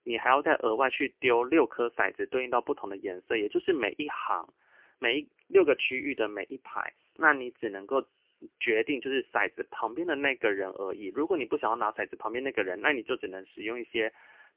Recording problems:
phone-call audio; poor line; nothing above 3 kHz

